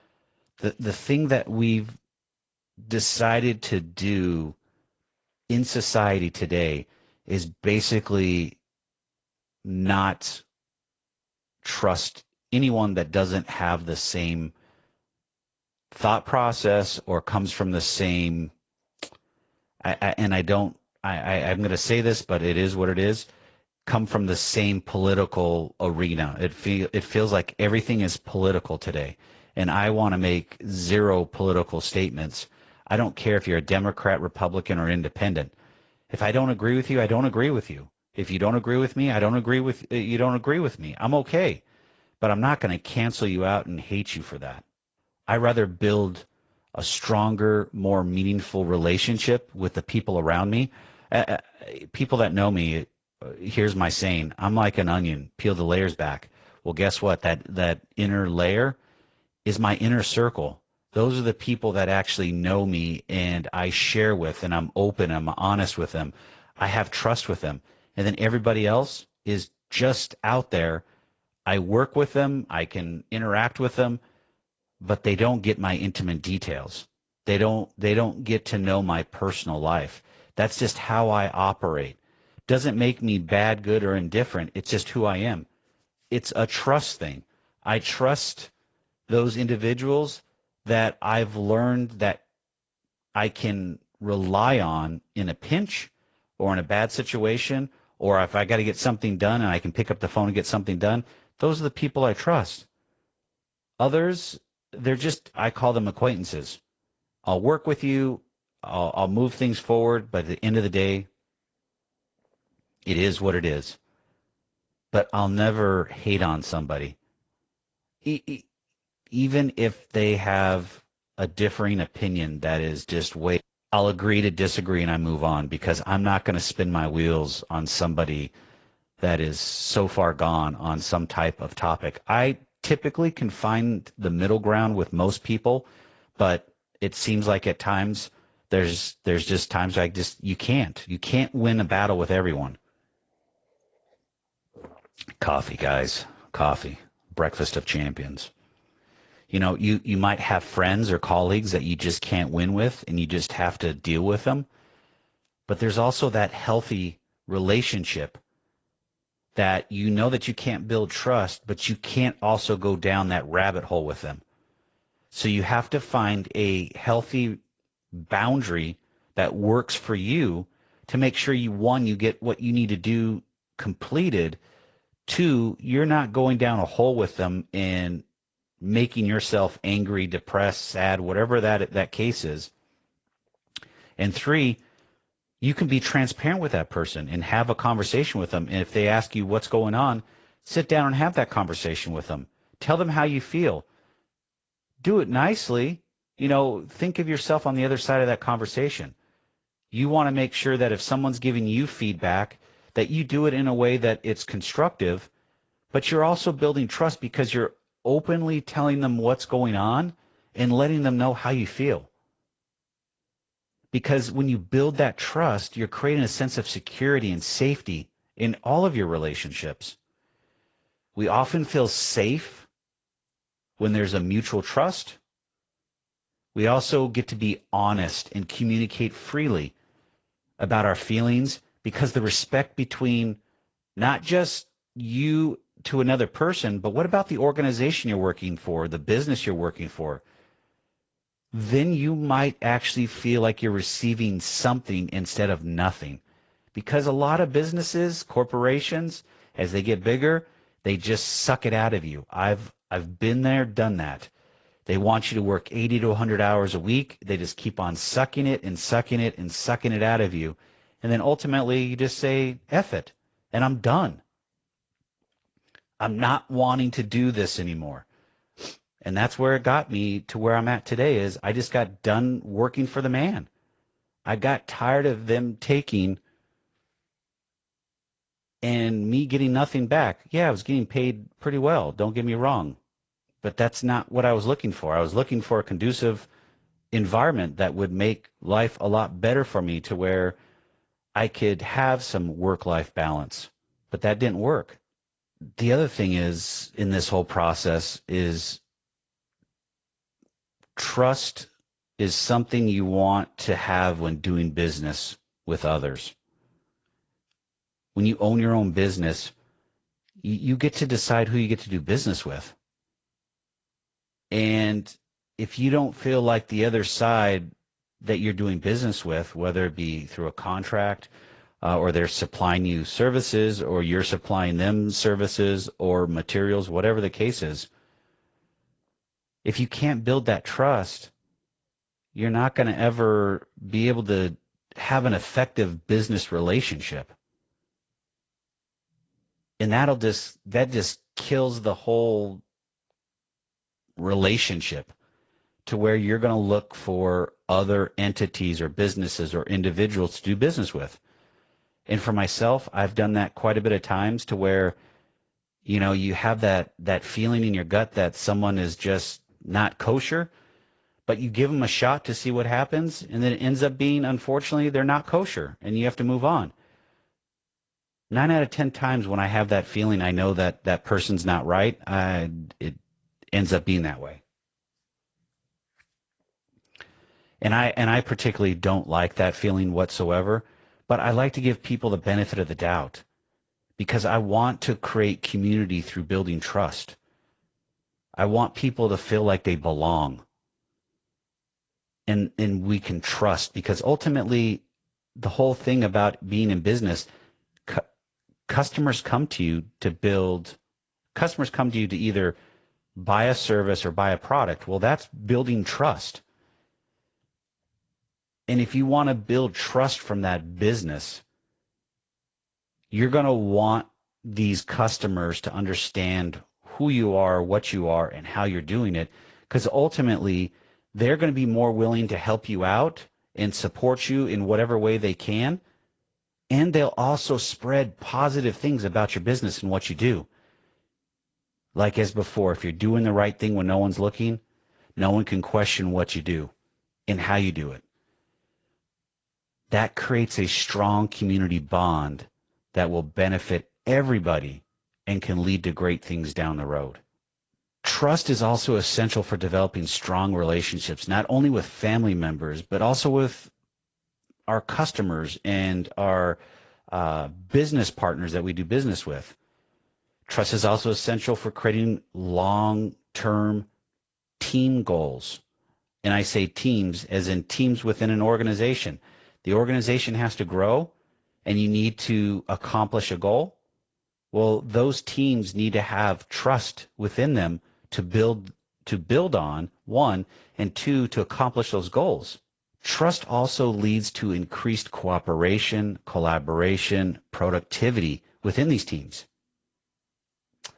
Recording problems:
garbled, watery; slightly; nothing above 7.5 kHz
high frequencies cut off; slight

